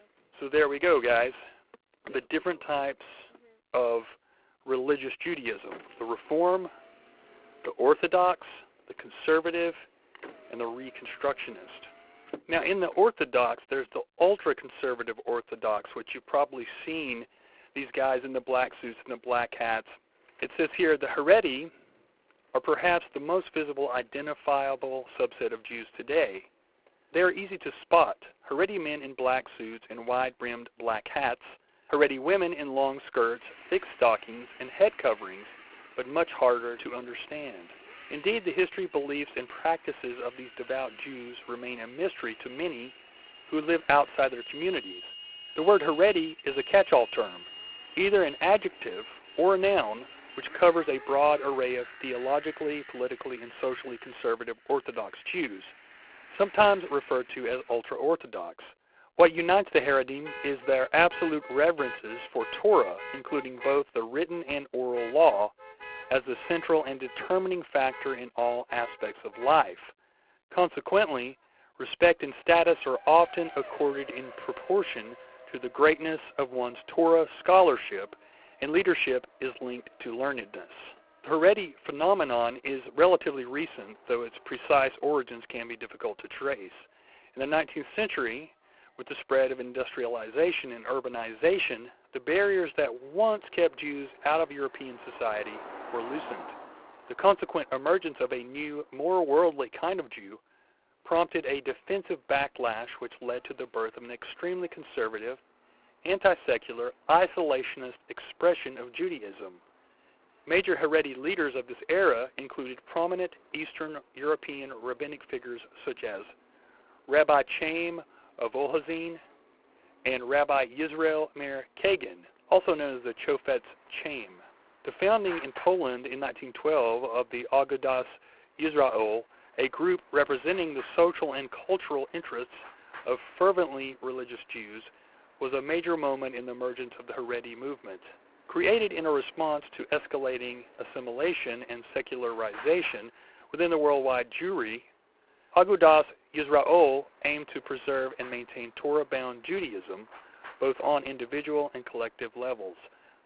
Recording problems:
phone-call audio; poor line; nothing above 3.5 kHz
traffic noise; noticeable; throughout; 20 dB below the speech

